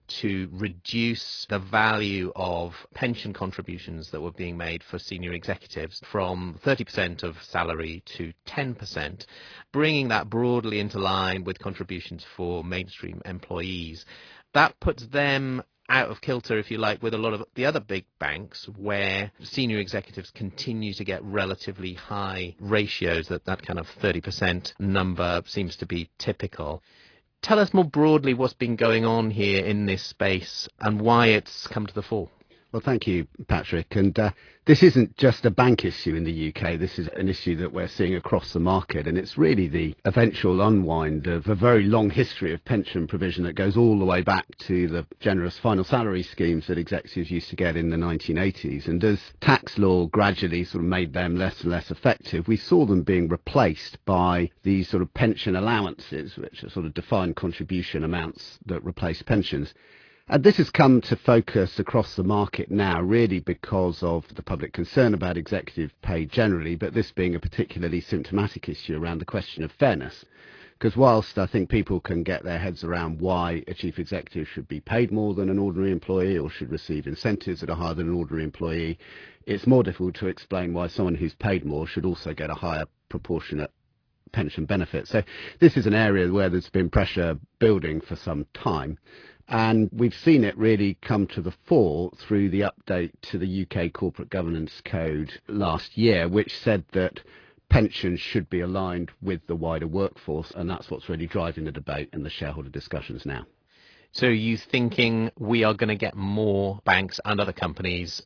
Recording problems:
high frequencies cut off; noticeable; nothing above 5 kHz
garbled, watery; slightly

